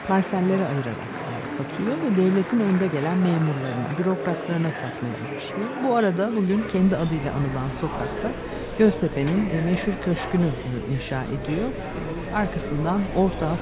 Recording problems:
high frequencies cut off; severe; nothing above 4 kHz
chatter from many people; loud; throughout; 8 dB below the speech
background music; noticeable; throughout; 15 dB below the speech
electrical hum; faint; from 6.5 s on; 50 Hz, 20 dB below the speech

